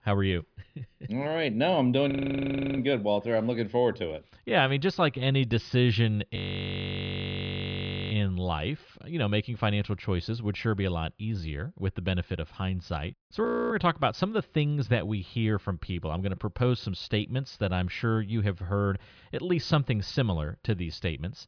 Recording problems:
high frequencies cut off; noticeable; nothing above 5.5 kHz
audio freezing; at 2 s for 0.5 s, at 6.5 s for 1.5 s and at 13 s

